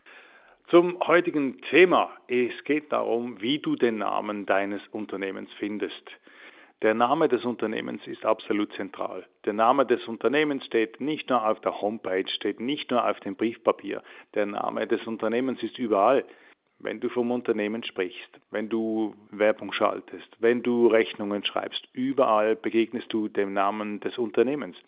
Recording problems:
phone-call audio; nothing above 3 kHz

